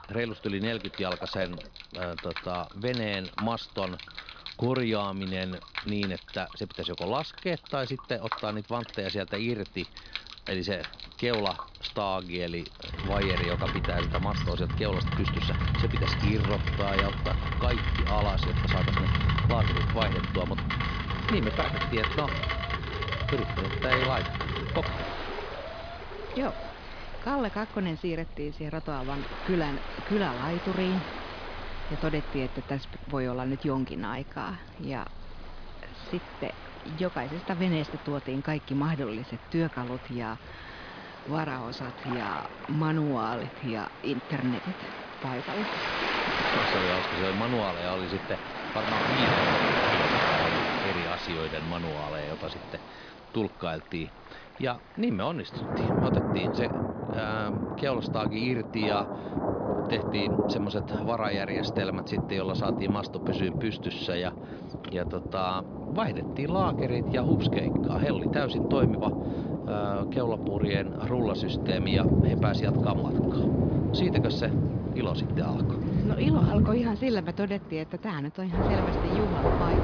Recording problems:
high frequencies cut off; noticeable; nothing above 5.5 kHz
rain or running water; very loud; throughout; 2 dB above the speech
alarm; noticeable; from 21 to 27 s; peak 10 dB below the speech
jangling keys; faint; at 46 s; peak 15 dB below the speech

